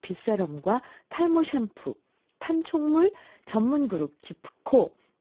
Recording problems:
phone-call audio; poor line

